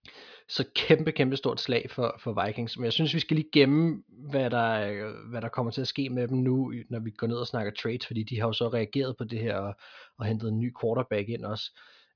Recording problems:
high frequencies cut off; noticeable; nothing above 5.5 kHz

